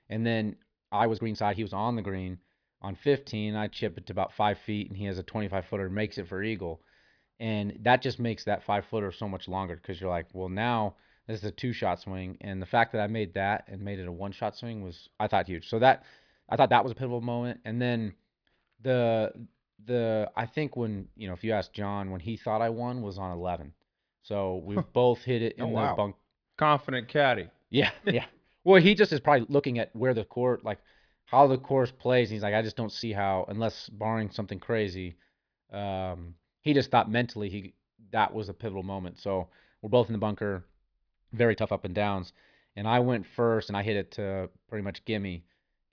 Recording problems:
high frequencies cut off; noticeable; nothing above 5.5 kHz
uneven, jittery; strongly; from 1 to 44 s

